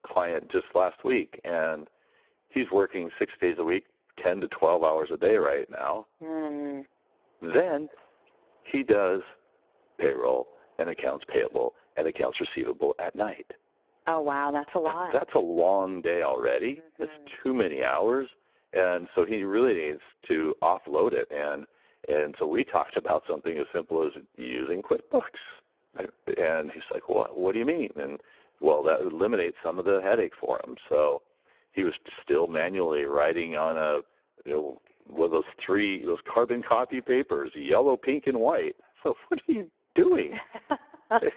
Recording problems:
phone-call audio; poor line

